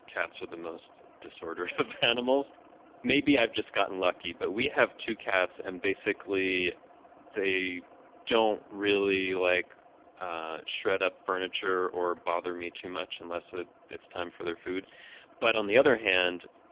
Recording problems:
phone-call audio; poor line; nothing above 3.5 kHz
traffic noise; faint; throughout; 25 dB below the speech

